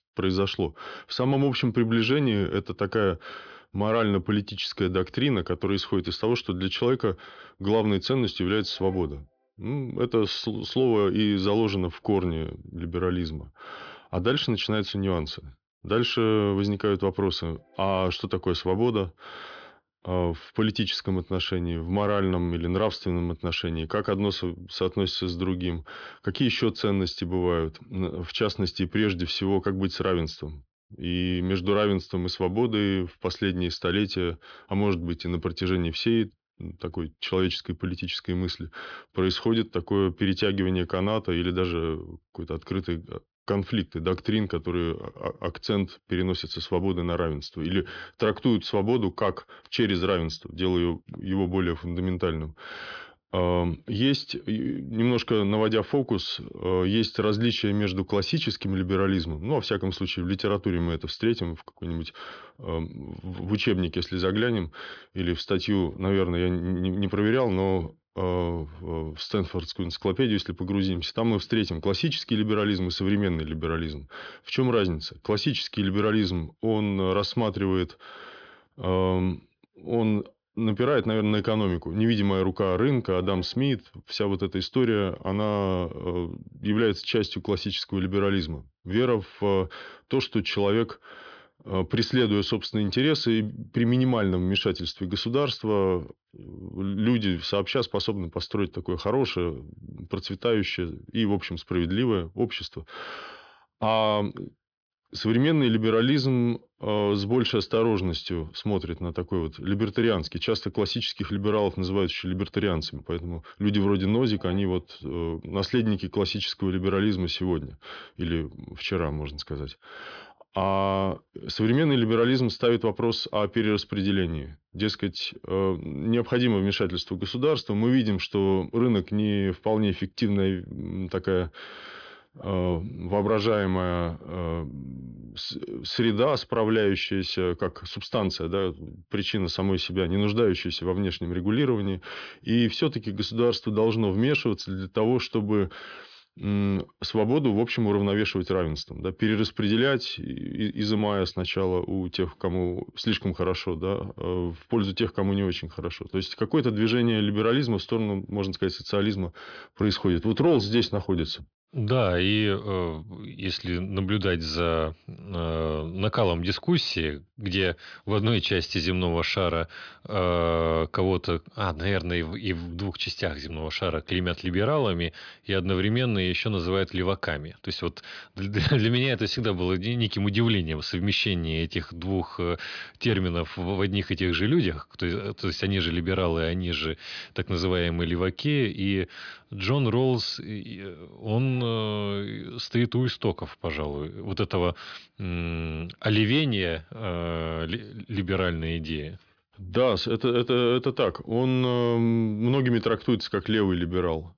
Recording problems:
high frequencies cut off; noticeable; nothing above 5.5 kHz

